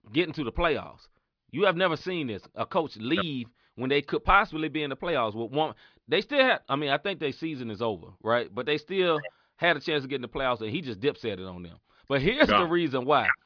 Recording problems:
high frequencies cut off; noticeable; nothing above 5.5 kHz

